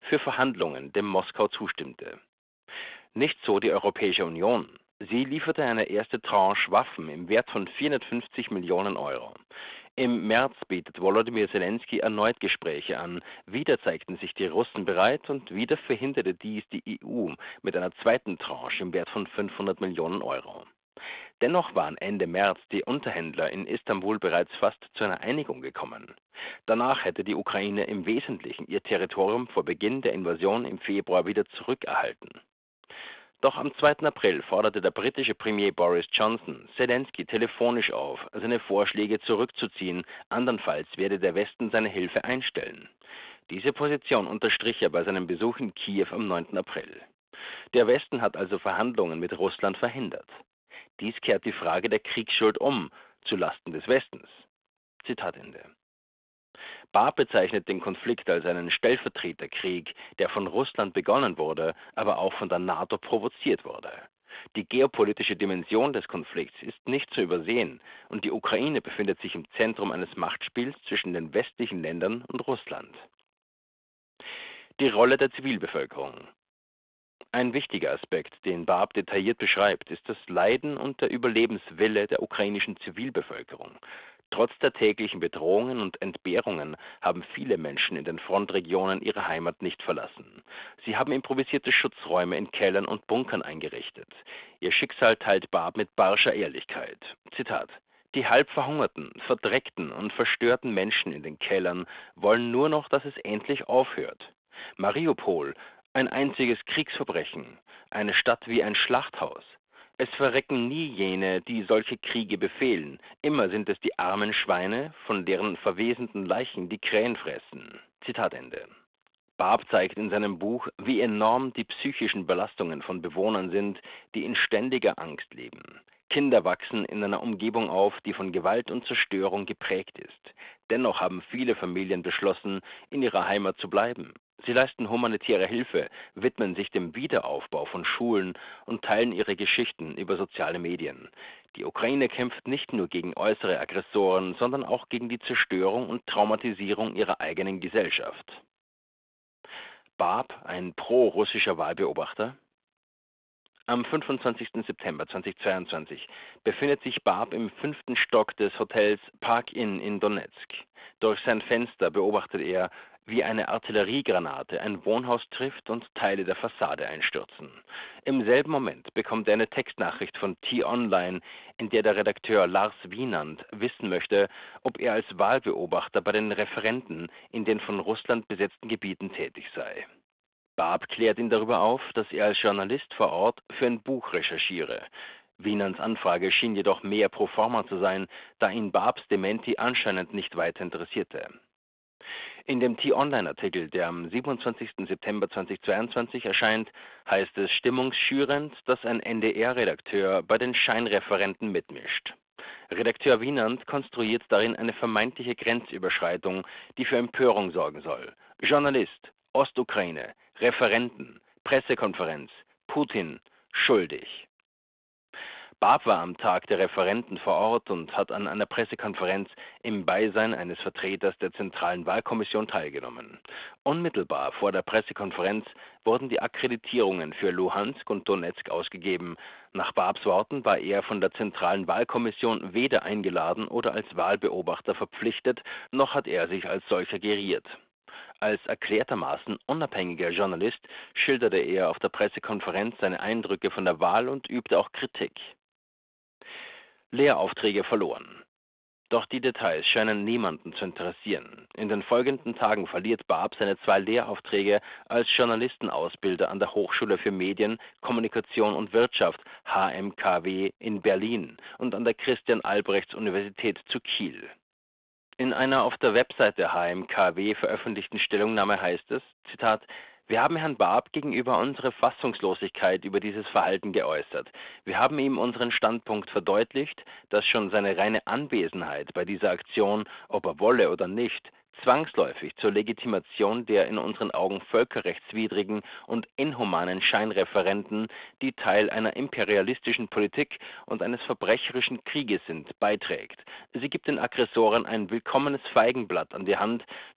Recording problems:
phone-call audio

